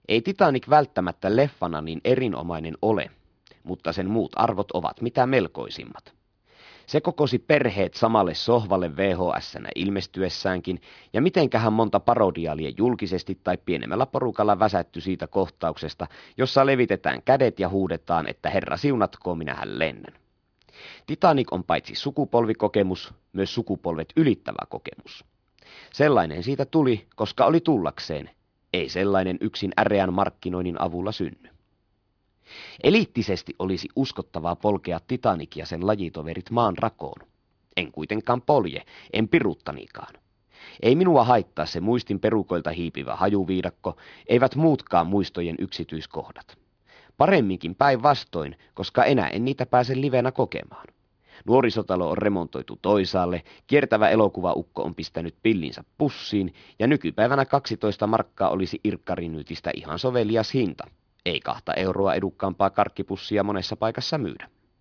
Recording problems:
high frequencies cut off; noticeable; nothing above 5.5 kHz

